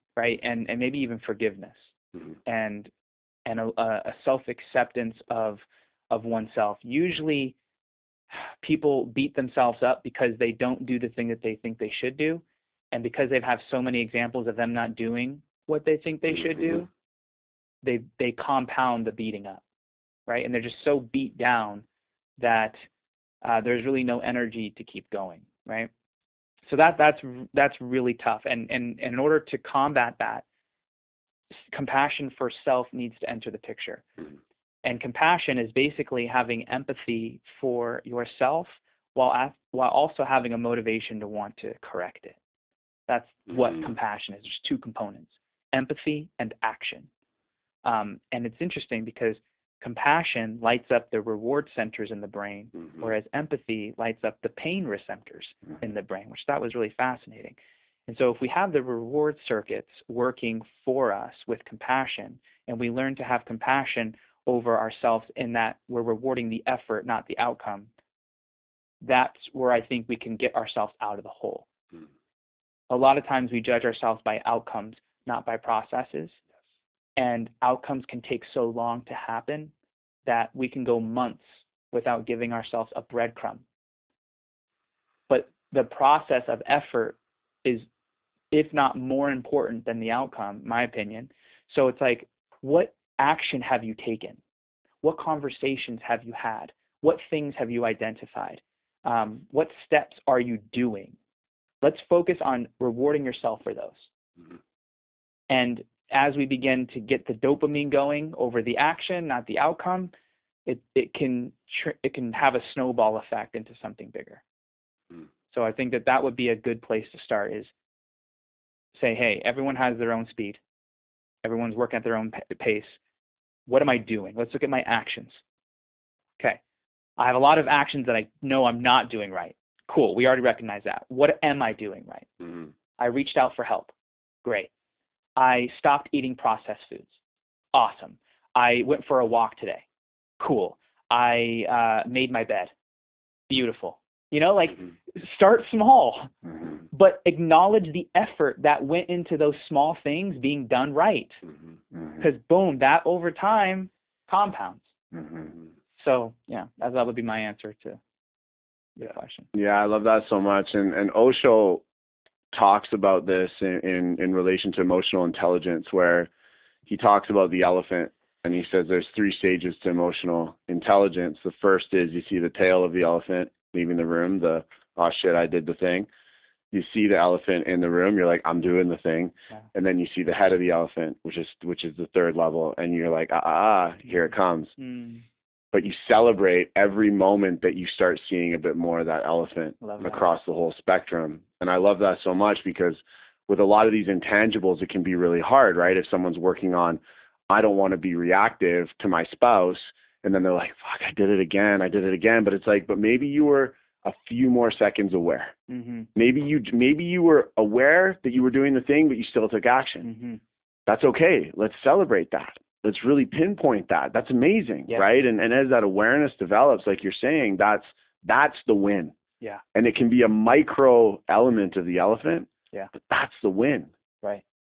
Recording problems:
phone-call audio; nothing above 3.5 kHz

